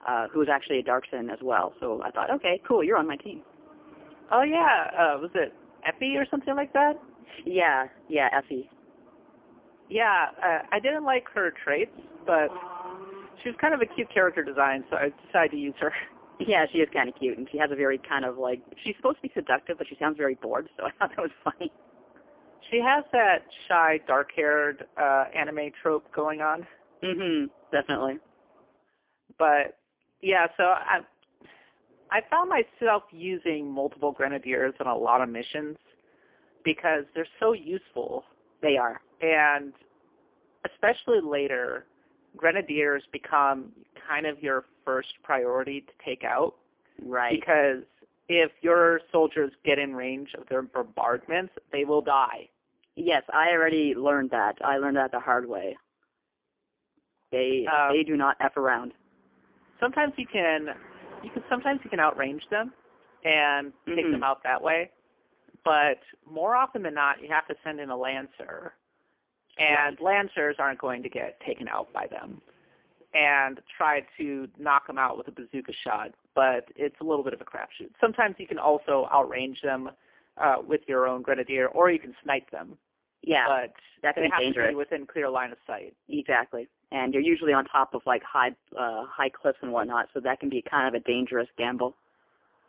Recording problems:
phone-call audio; poor line; nothing above 3 kHz
traffic noise; faint; throughout; 25 dB below the speech

